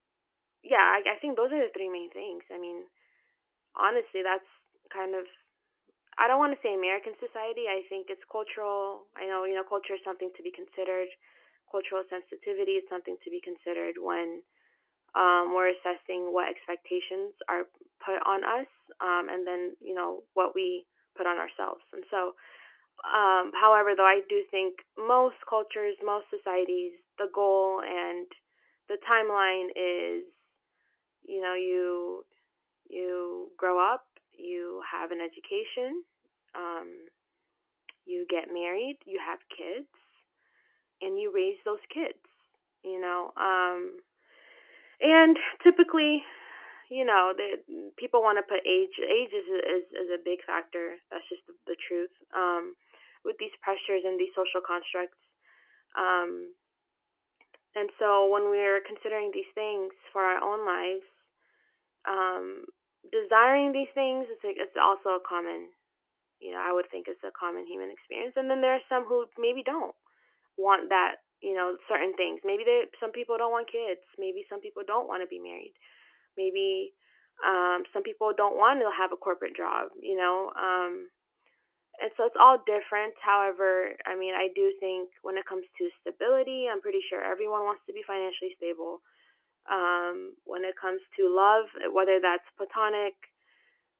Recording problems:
phone-call audio; nothing above 3 kHz

